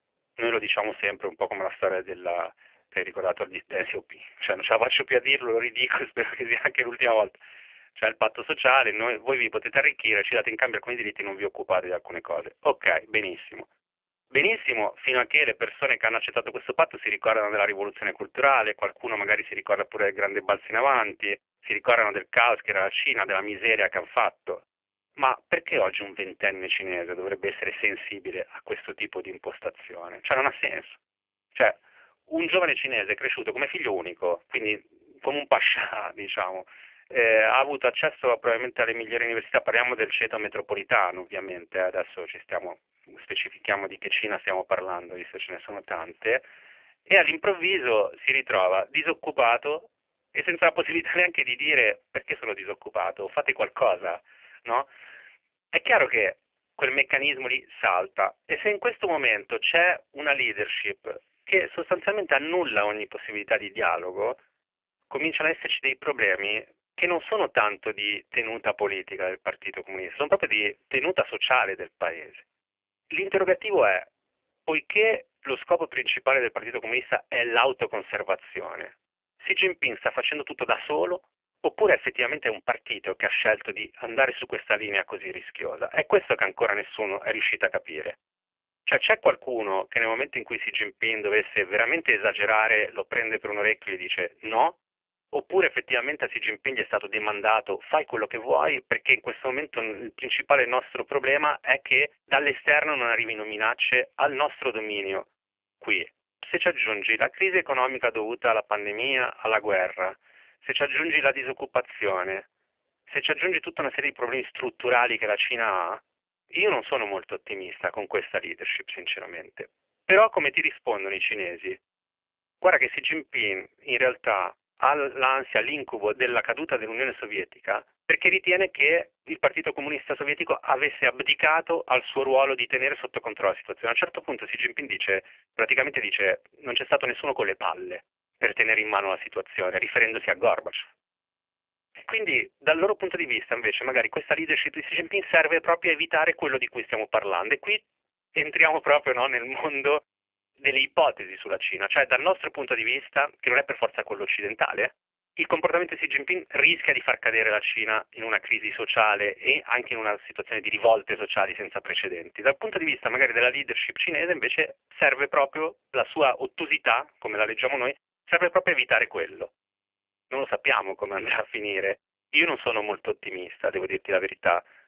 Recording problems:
phone-call audio; poor line; nothing above 3 kHz

